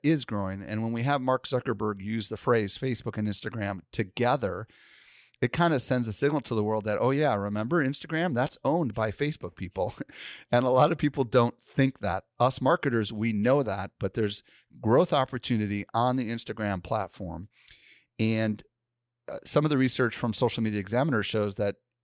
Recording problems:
high frequencies cut off; severe; nothing above 4 kHz

